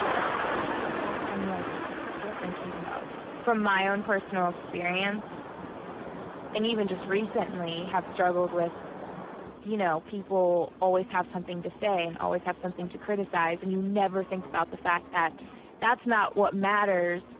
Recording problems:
phone-call audio; poor line
traffic noise; loud; throughout; 9 dB below the speech

